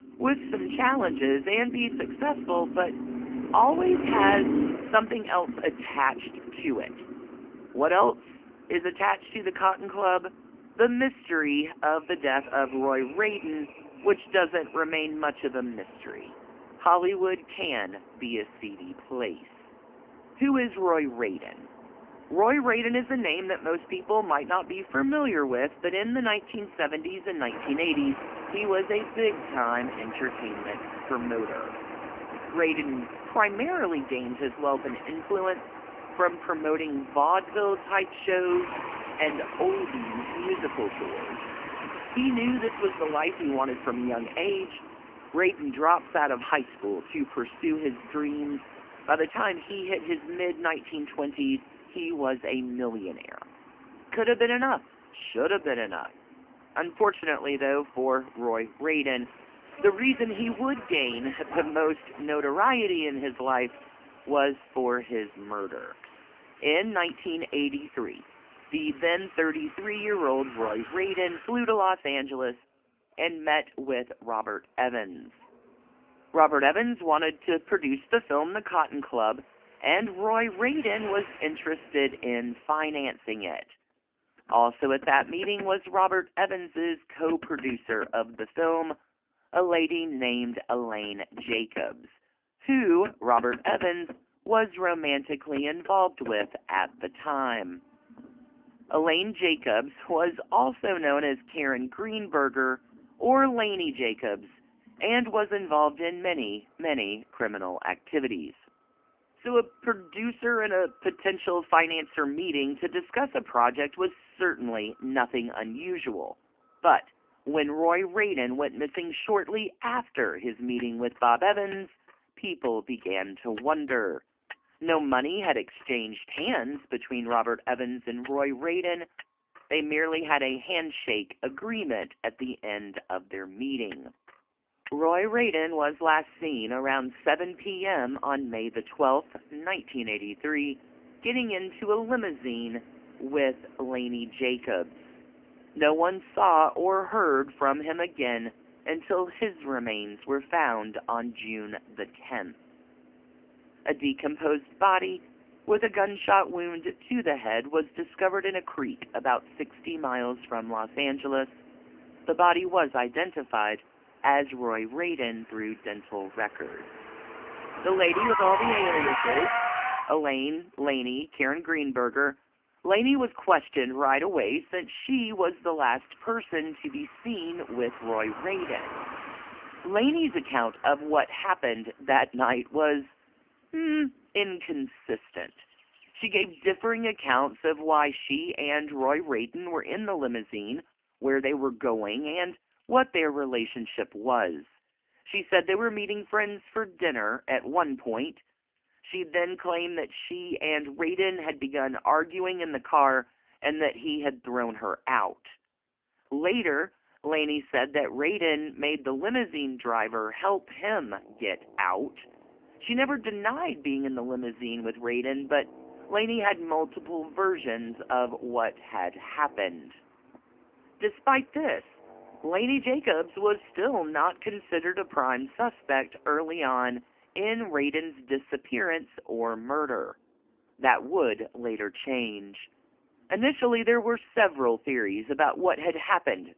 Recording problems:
phone-call audio; poor line; nothing above 3 kHz
traffic noise; noticeable; throughout; 10 dB below the speech

